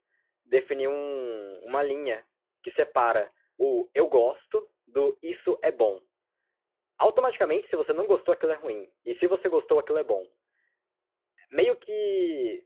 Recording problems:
phone-call audio

